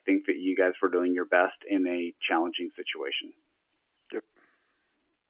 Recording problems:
phone-call audio; nothing above 3 kHz

